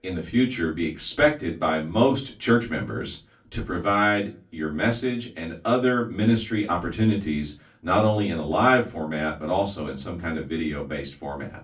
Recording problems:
off-mic speech; far
high frequencies cut off; severe; nothing above 4 kHz
room echo; very slight; dies away in 0.2 s

